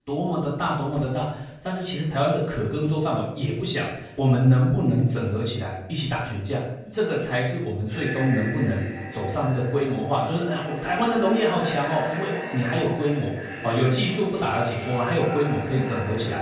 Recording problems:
echo of what is said; strong; from 8 s on; 350 ms later, 9 dB below the speech
off-mic speech; far
high frequencies cut off; severe; nothing above 4 kHz
room echo; noticeable; dies away in 0.7 s

